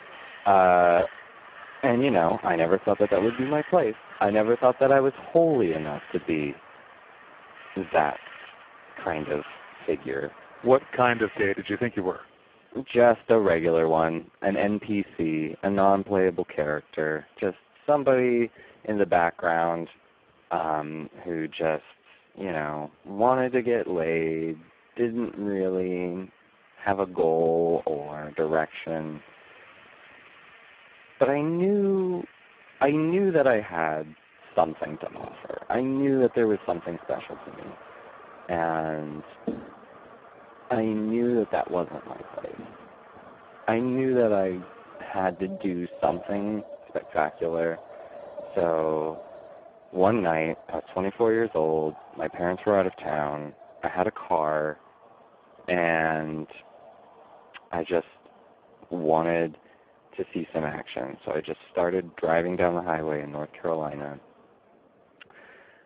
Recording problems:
phone-call audio; poor line
wind in the background; faint; throughout; 20 dB below the speech

